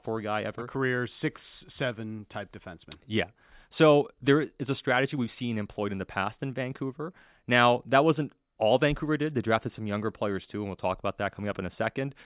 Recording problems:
high frequencies cut off; severe; nothing above 4 kHz

